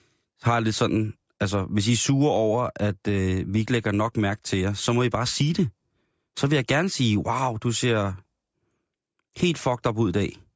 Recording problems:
high frequencies cut off; noticeable; nothing above 8 kHz

